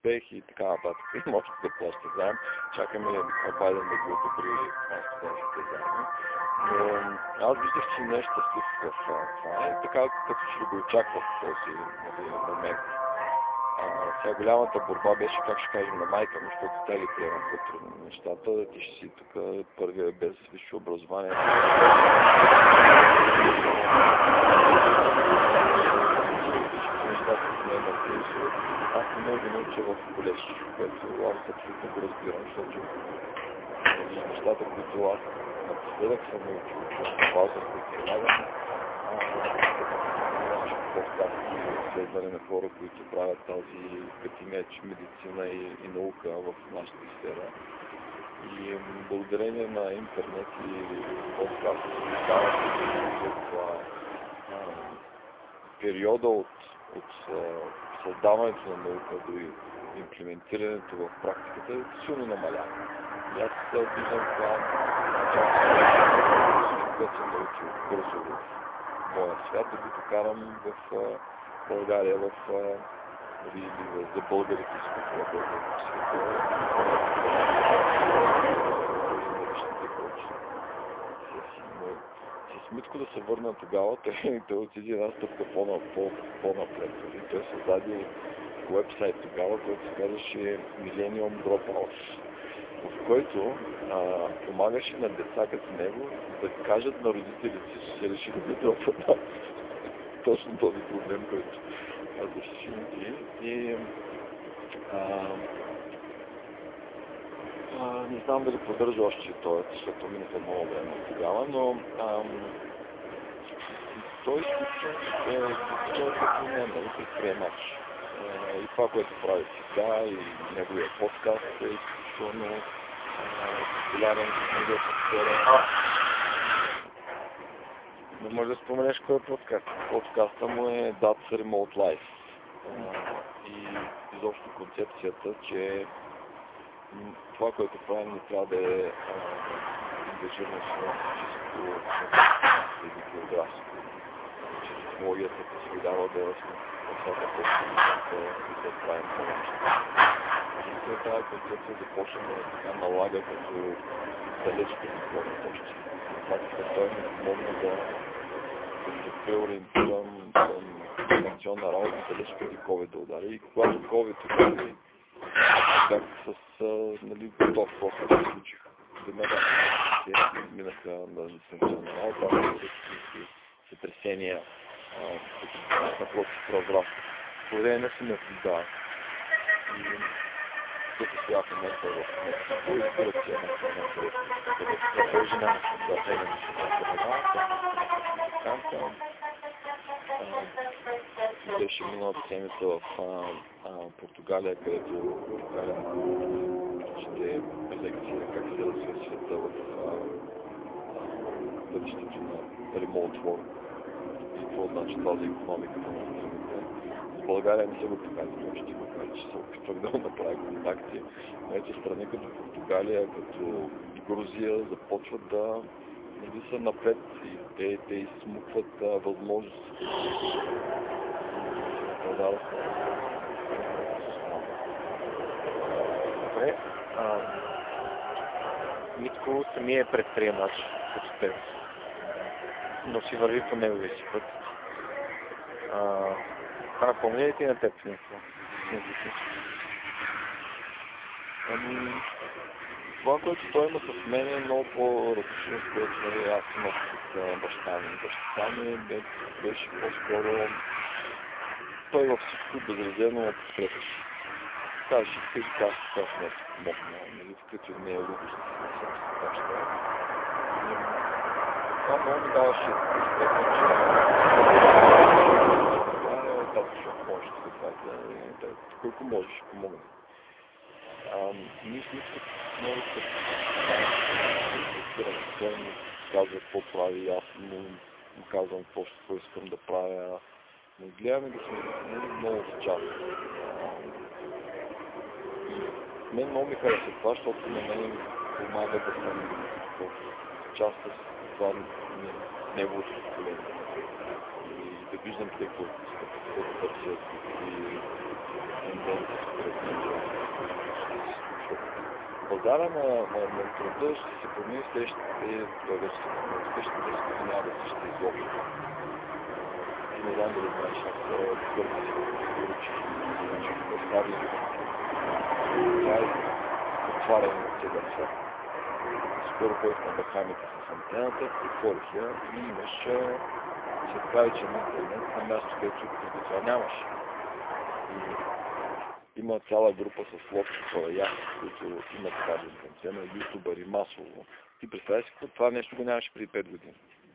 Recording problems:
phone-call audio; poor line; nothing above 3.5 kHz
traffic noise; very loud; throughout; 4 dB above the speech

